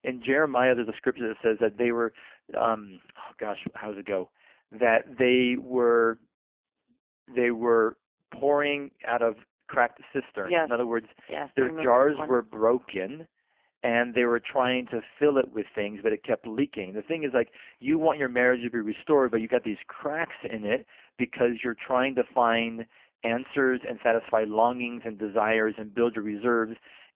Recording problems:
phone-call audio; poor line; nothing above 3 kHz

